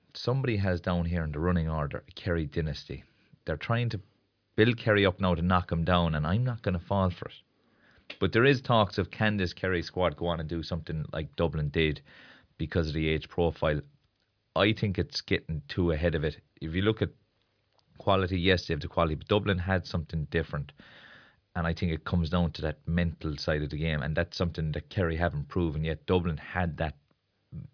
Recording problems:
high frequencies cut off; noticeable; nothing above 5.5 kHz

